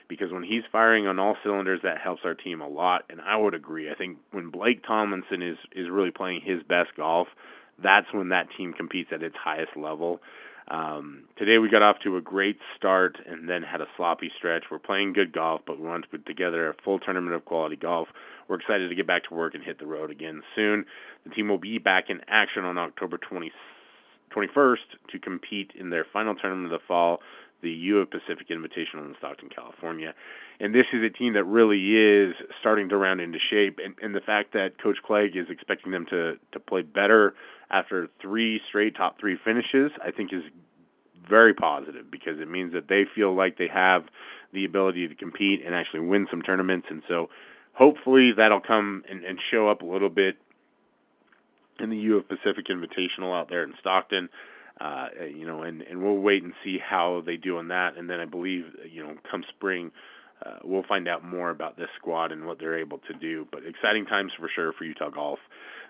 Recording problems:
phone-call audio; nothing above 3.5 kHz

